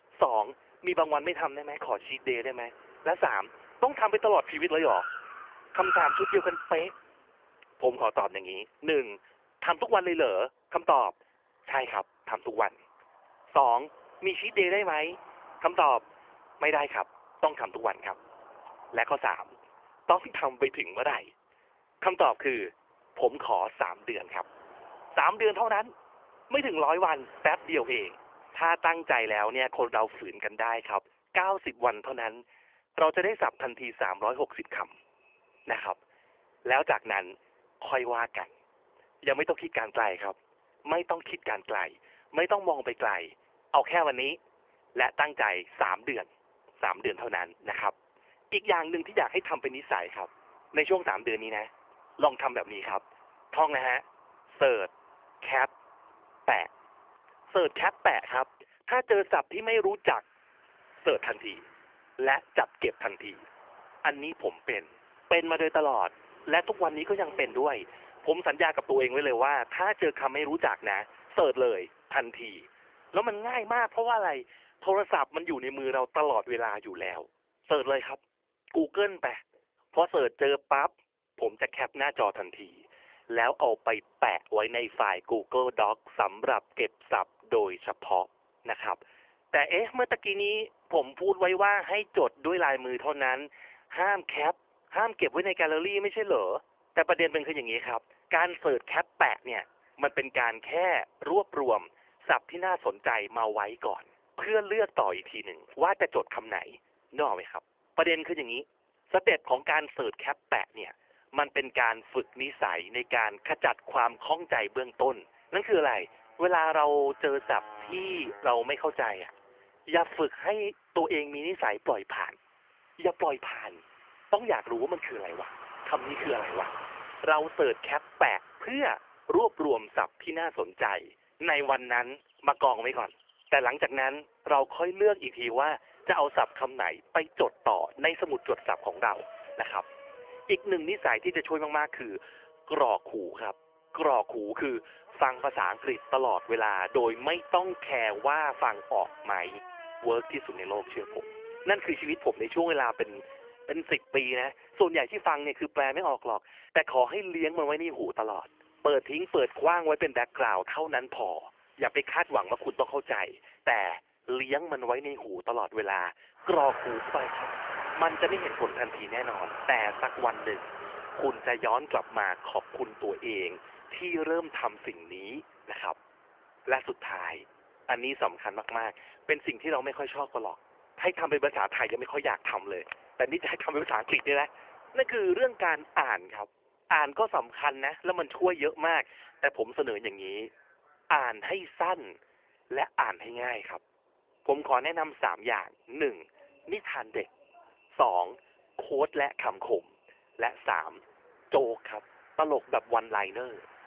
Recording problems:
phone-call audio; nothing above 3 kHz
traffic noise; noticeable; throughout; 15 dB below the speech

